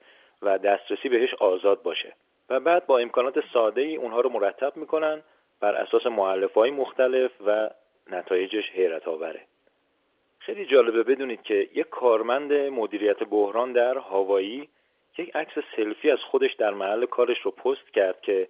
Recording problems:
phone-call audio; nothing above 3.5 kHz

